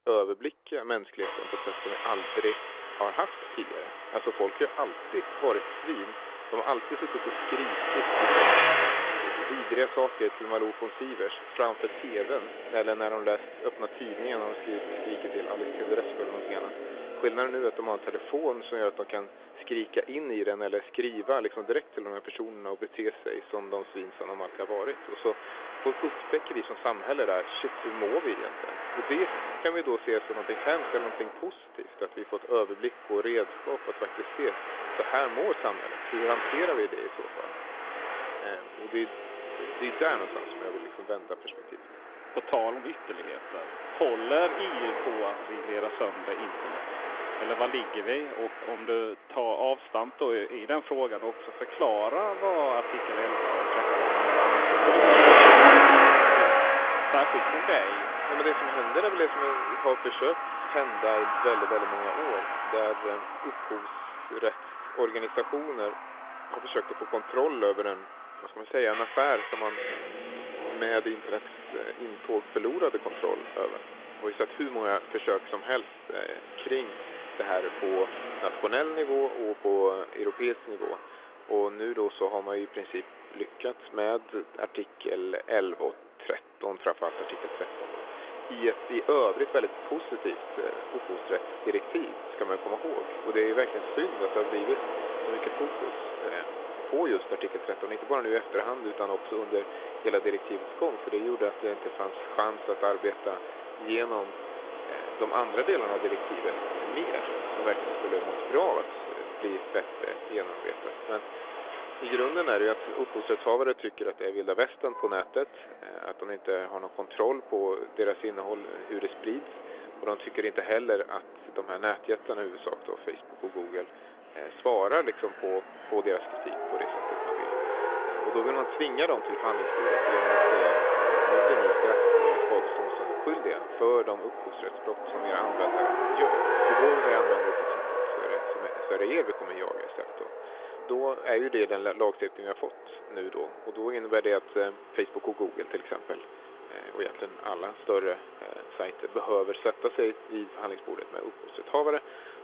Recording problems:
phone-call audio; nothing above 3.5 kHz
traffic noise; very loud; throughout; 3 dB above the speech

